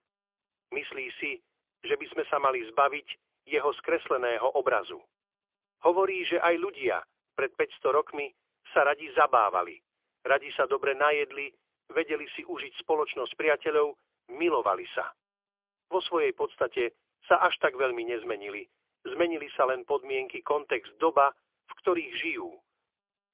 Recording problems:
phone-call audio; poor line; nothing above 3.5 kHz

